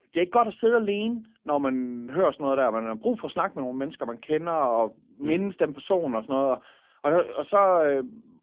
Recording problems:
phone-call audio; poor line; nothing above 3.5 kHz

